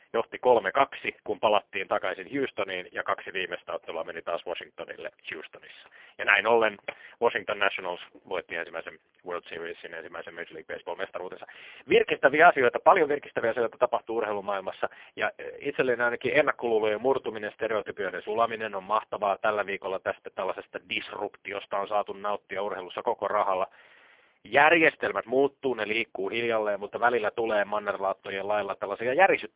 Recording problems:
phone-call audio; poor line; nothing above 3.5 kHz

